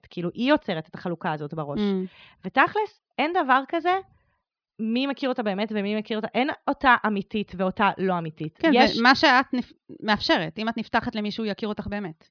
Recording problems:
high frequencies cut off; noticeable; nothing above 5.5 kHz

